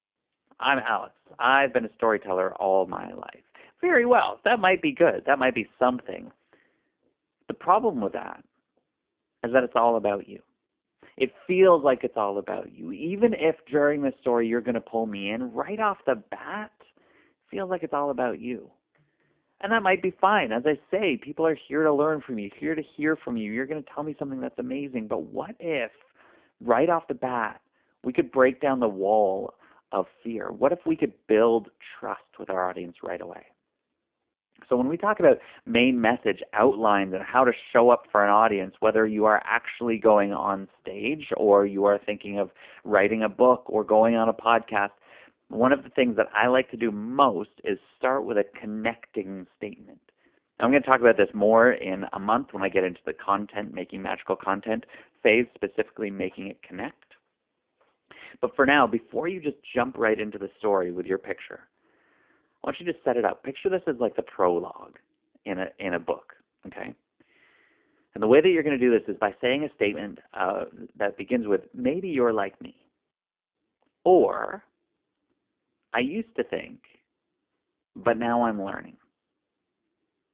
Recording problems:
phone-call audio; poor line

